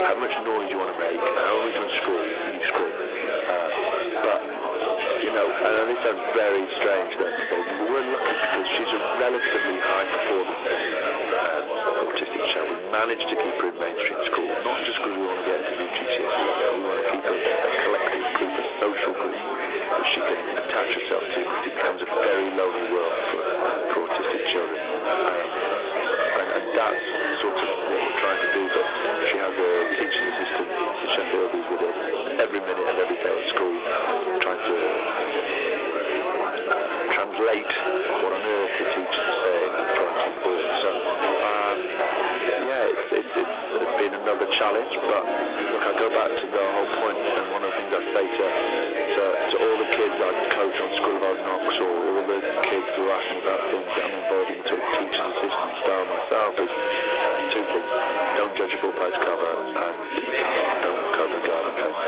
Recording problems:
distortion; heavy; 10% of the sound clipped
phone-call audio; nothing above 3.5 kHz
squashed, flat; somewhat
background music; loud; throughout; 8 dB below the speech
chatter from many people; loud; throughout; 1 dB below the speech

